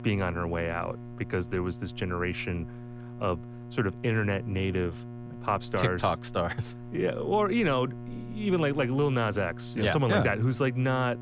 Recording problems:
high frequencies cut off; severe; nothing above 4 kHz
electrical hum; noticeable; throughout; 60 Hz, 20 dB below the speech

